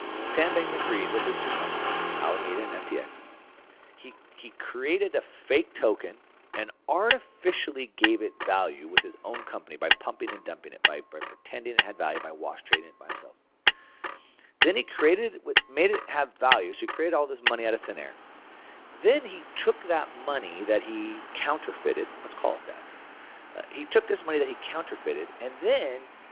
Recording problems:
phone-call audio
traffic noise; very loud; throughout; 1 dB above the speech

